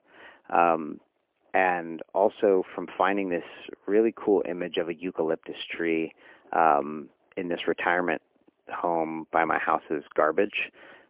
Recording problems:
phone-call audio; poor line; nothing above 3 kHz

